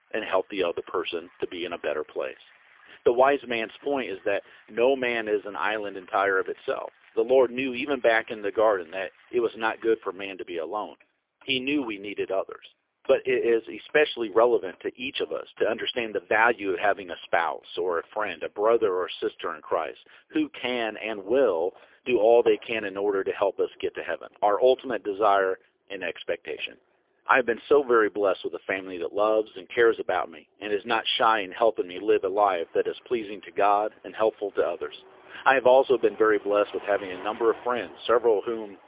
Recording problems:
phone-call audio; poor line; nothing above 3.5 kHz
traffic noise; faint; throughout; 25 dB below the speech

